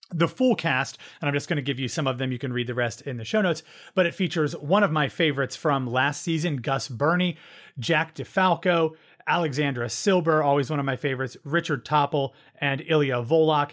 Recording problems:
high frequencies cut off; noticeable; nothing above 8 kHz

